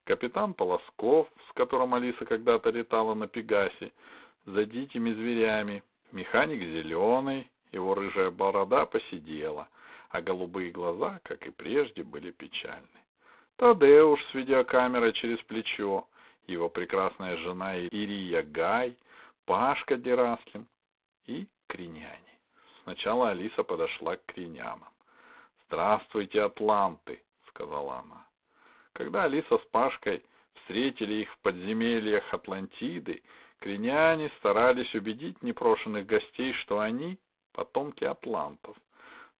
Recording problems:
phone-call audio; poor line; nothing above 3.5 kHz

